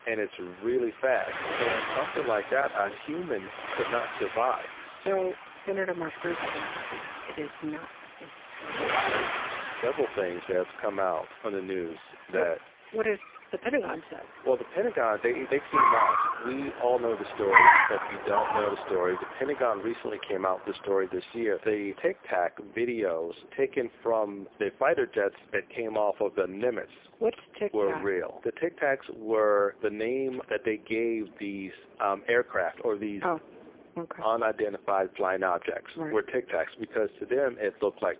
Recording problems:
phone-call audio; poor line
traffic noise; very loud; throughout; 2 dB above the speech

